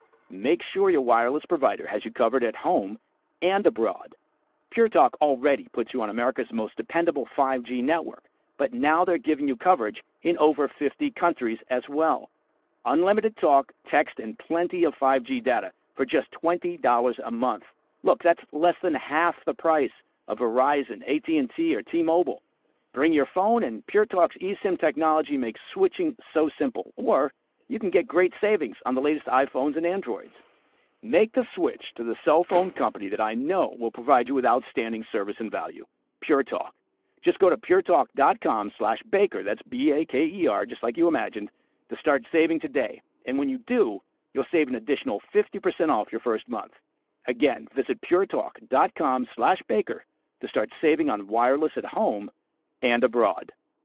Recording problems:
phone-call audio
traffic noise; faint; throughout; 25 dB below the speech

